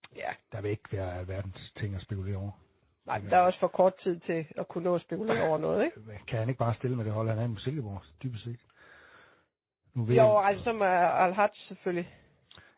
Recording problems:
high frequencies cut off; severe; nothing above 4 kHz
garbled, watery; slightly

